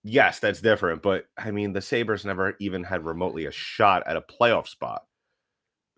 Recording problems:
high frequencies cut off; noticeable; nothing above 8 kHz

